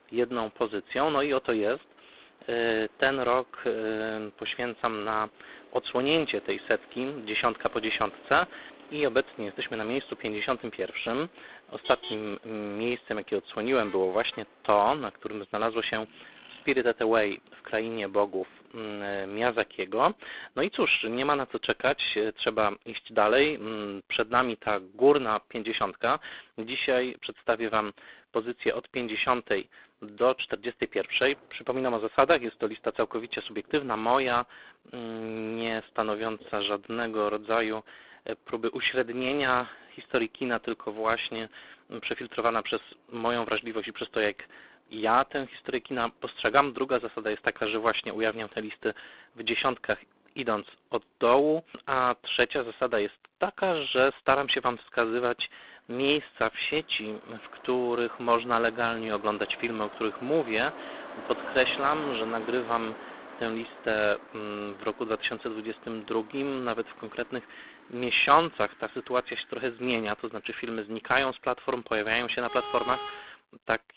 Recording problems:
phone-call audio; poor line; nothing above 3.5 kHz
traffic noise; noticeable; throughout; 15 dB below the speech

